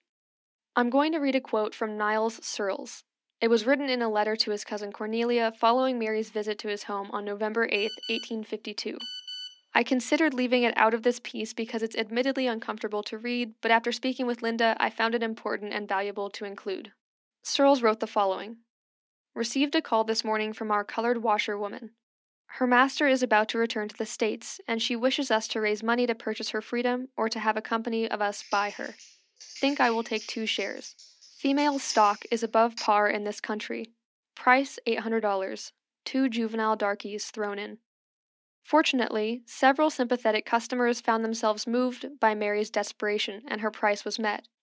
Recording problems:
high frequencies cut off; noticeable; nothing above 8 kHz
thin; very slightly; fading below 250 Hz
phone ringing; noticeable; from 8 to 9.5 s; peak 8 dB below the speech
keyboard typing; faint; from 28 to 33 s; peak 10 dB below the speech

